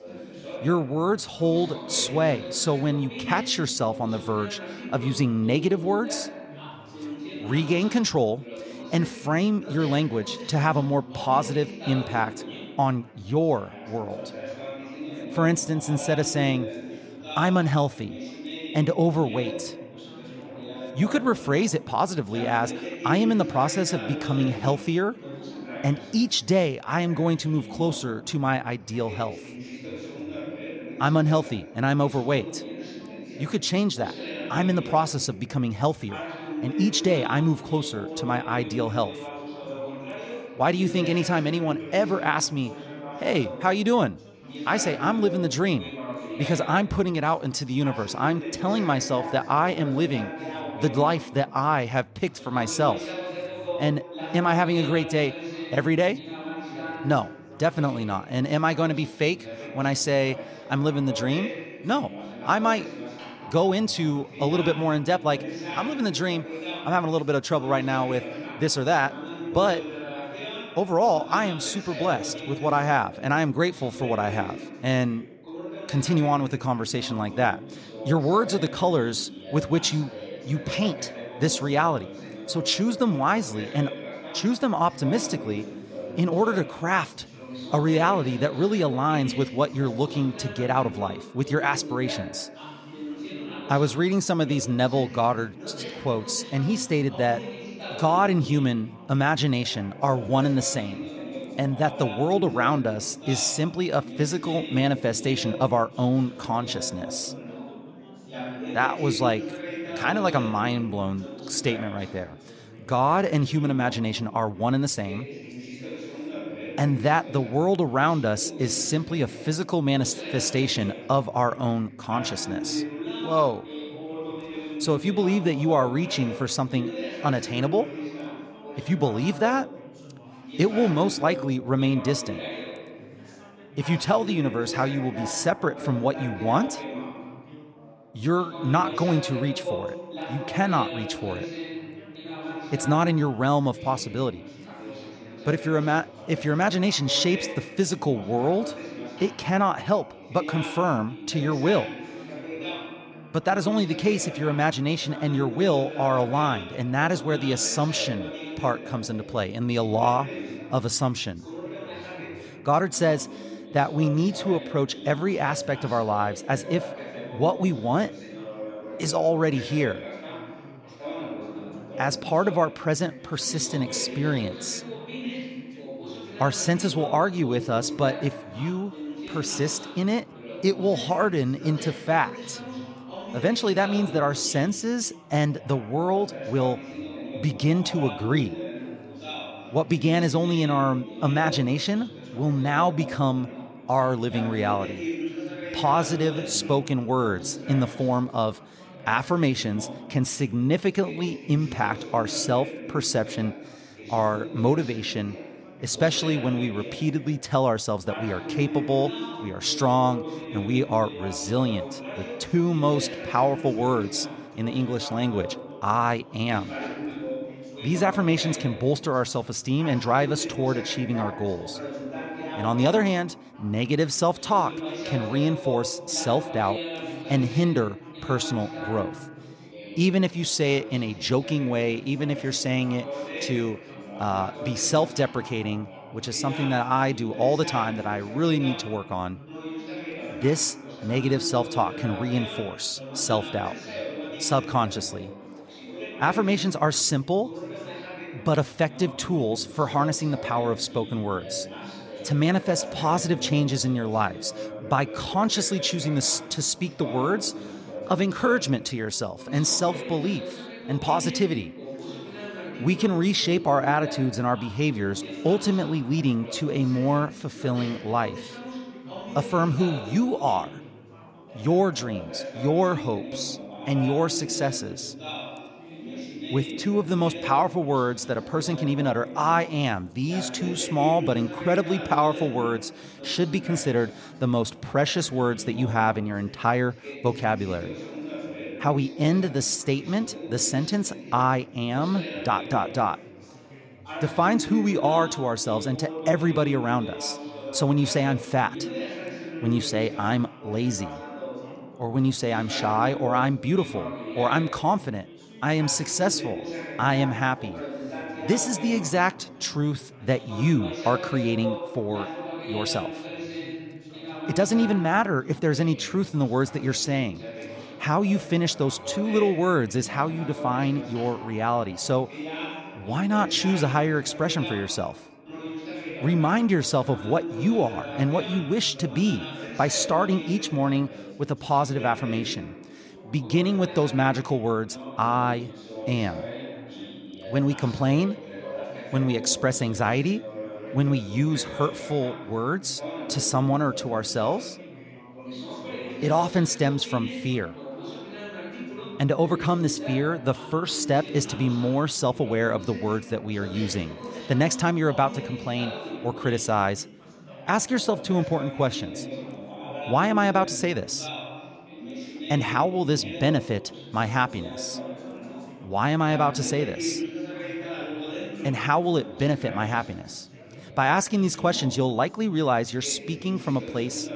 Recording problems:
high frequencies cut off; noticeable; nothing above 8 kHz
background chatter; noticeable; throughout; 4 voices, 10 dB below the speech

